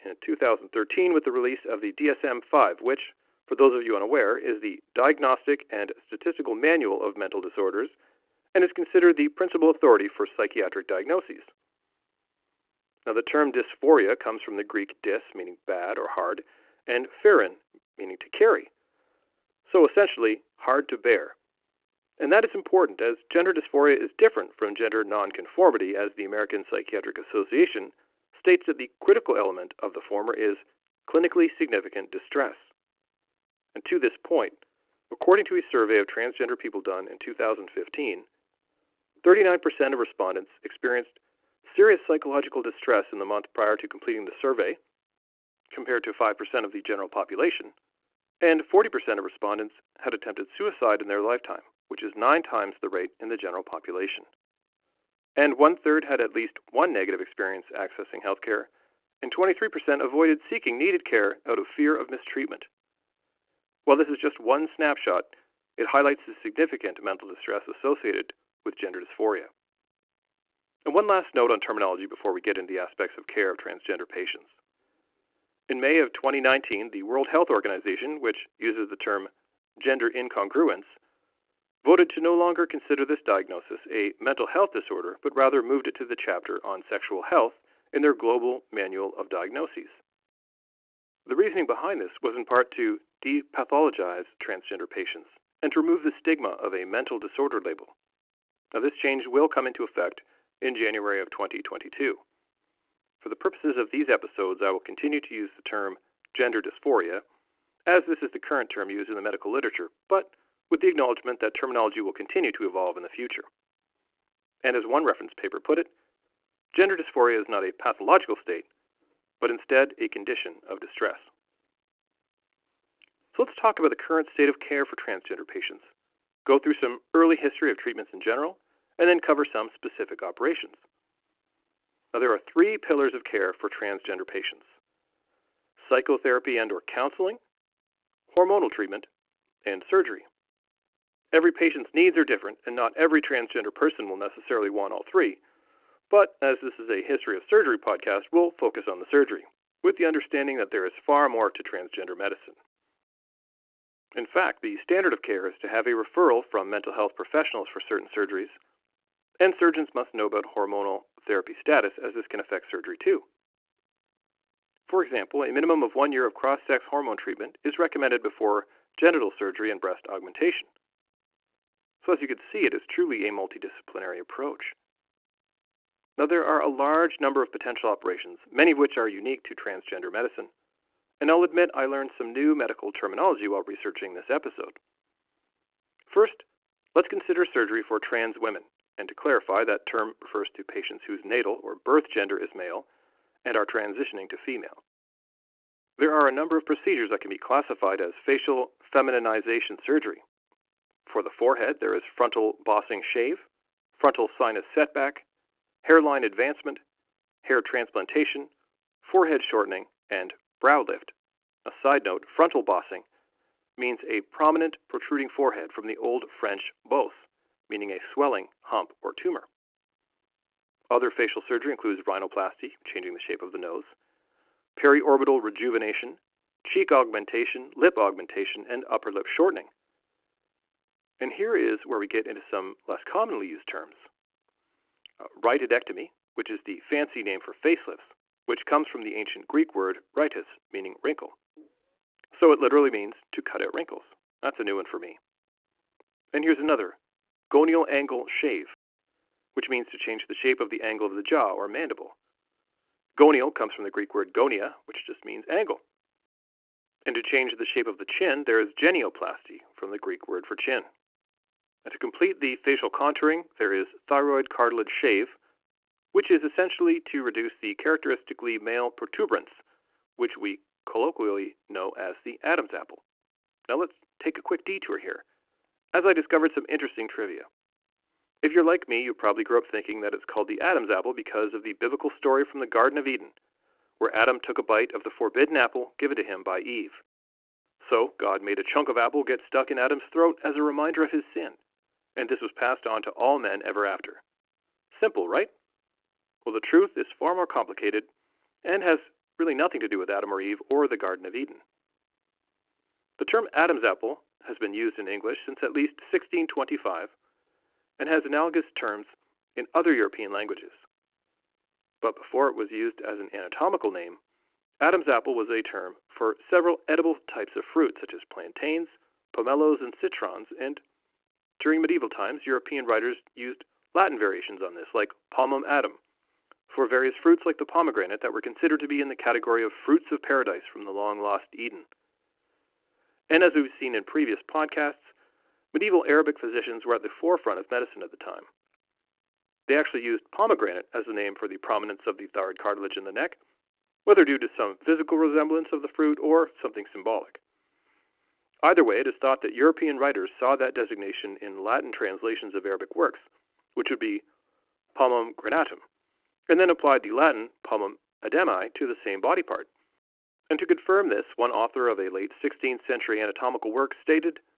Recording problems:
phone-call audio

